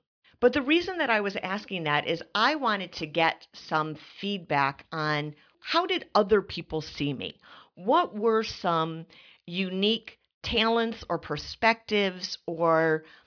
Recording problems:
high frequencies cut off; noticeable; nothing above 5.5 kHz

